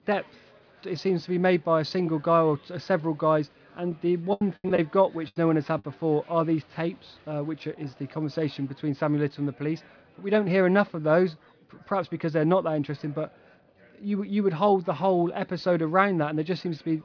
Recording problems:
high frequencies cut off; noticeable; nothing above 5.5 kHz
murmuring crowd; faint; throughout; 30 dB below the speech
choppy; very; from 4.5 to 6 s; 18% of the speech affected

